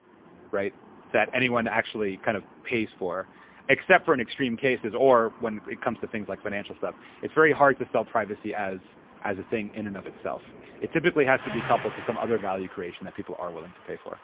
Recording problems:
phone-call audio; poor line; nothing above 3.5 kHz
traffic noise; noticeable; throughout; 20 dB below the speech

